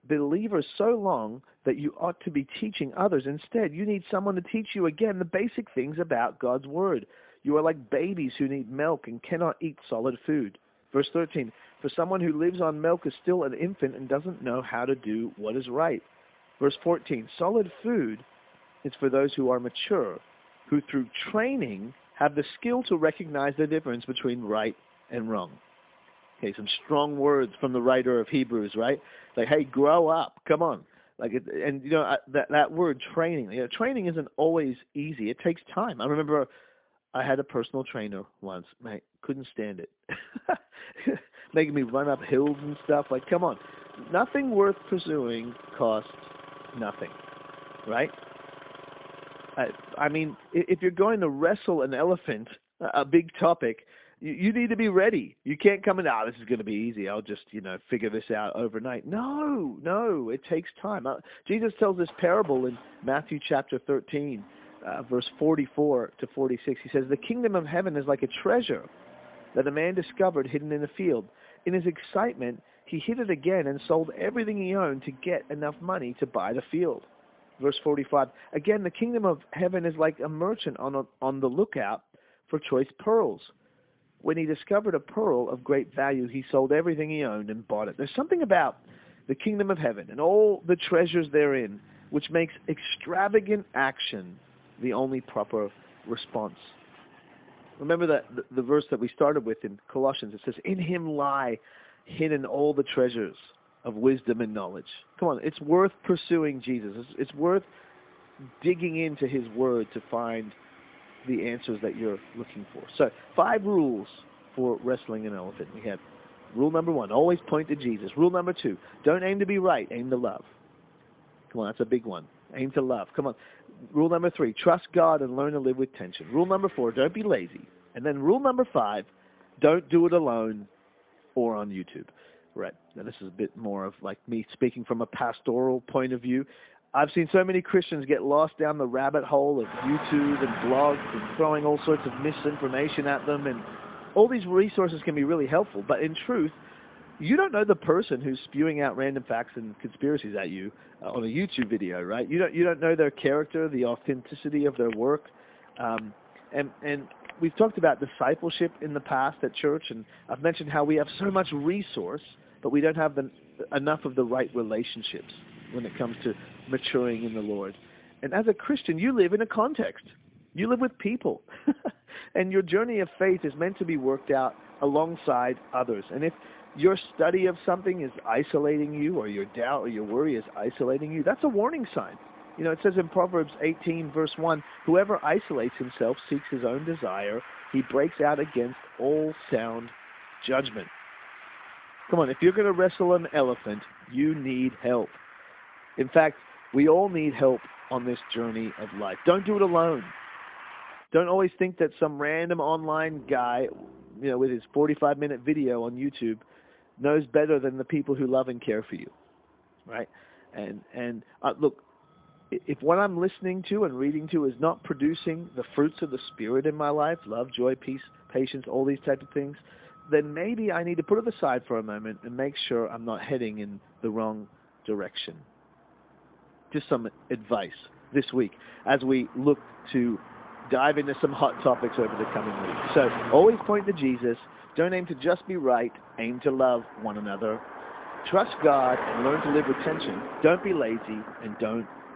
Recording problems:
phone-call audio; poor line; nothing above 3.5 kHz
traffic noise; noticeable; throughout; 15 dB below the speech

